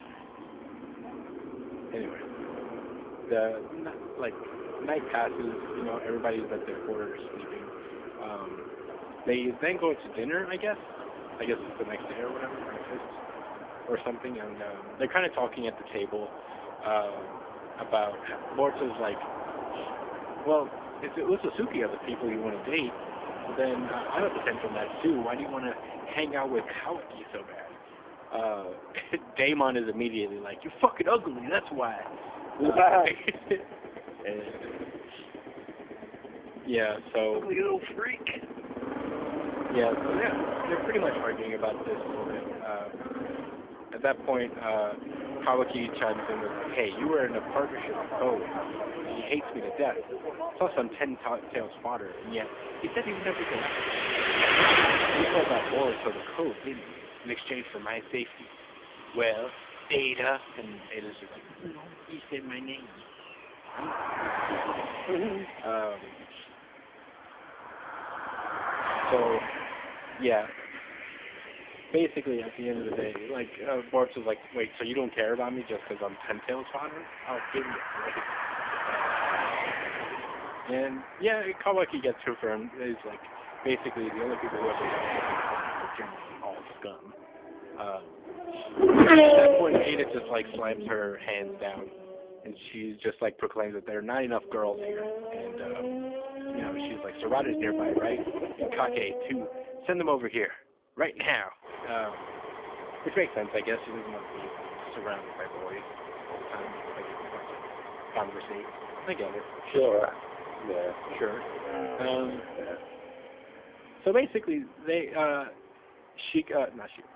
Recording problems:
phone-call audio; poor line; nothing above 3.5 kHz
traffic noise; loud; throughout; 1 dB below the speech

